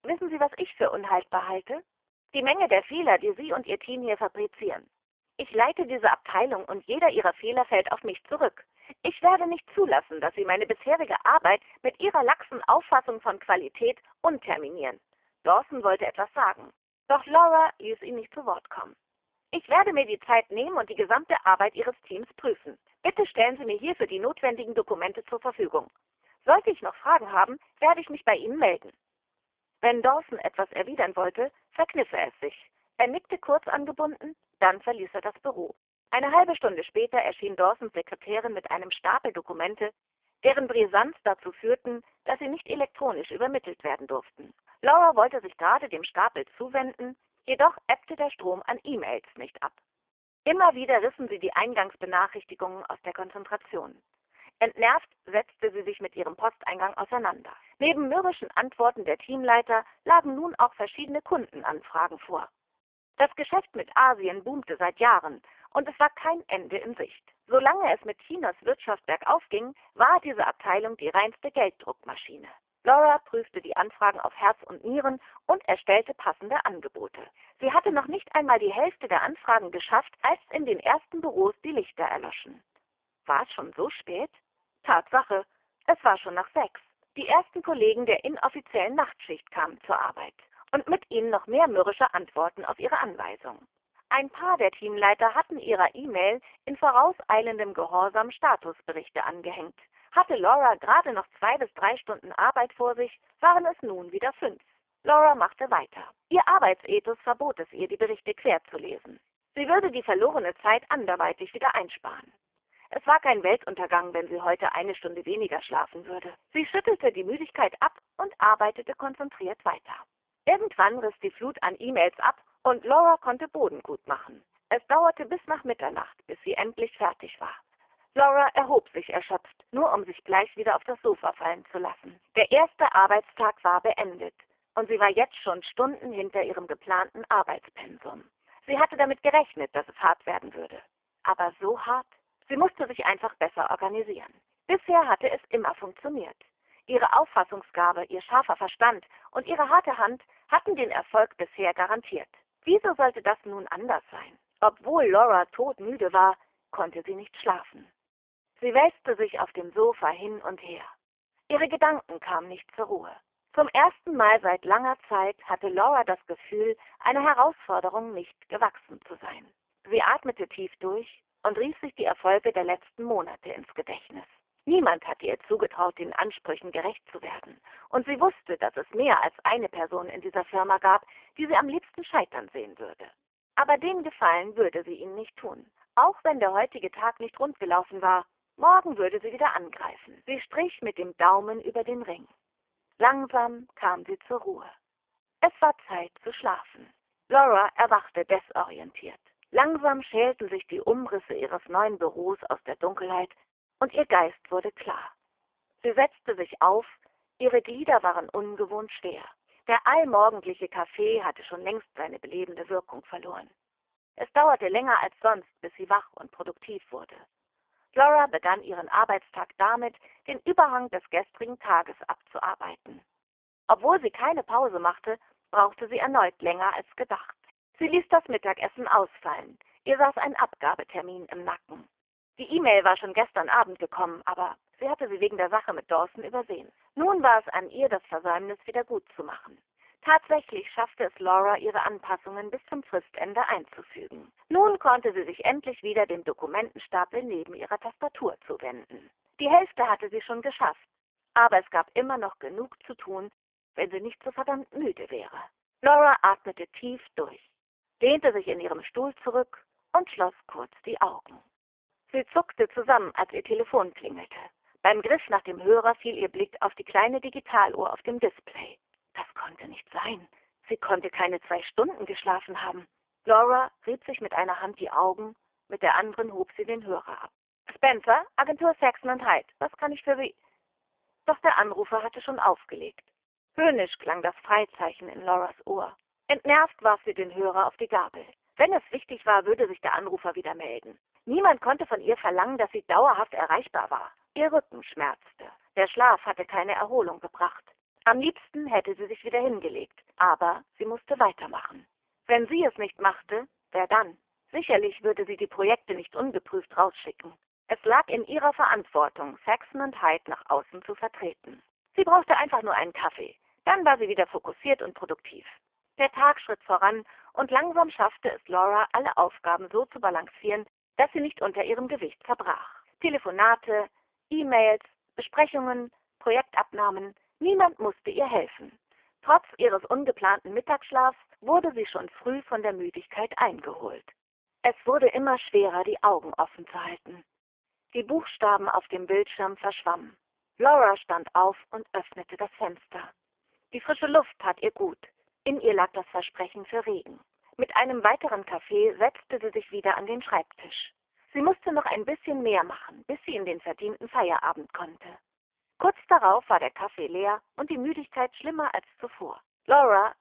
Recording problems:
phone-call audio; poor line; nothing above 3 kHz

